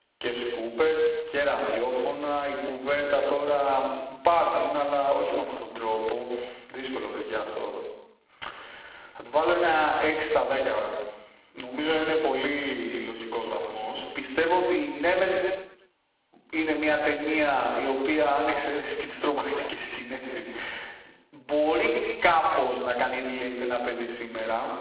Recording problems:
phone-call audio; poor line; nothing above 4 kHz
room echo; noticeable; dies away in 0.9 s
off-mic speech; somewhat distant
squashed, flat; somewhat

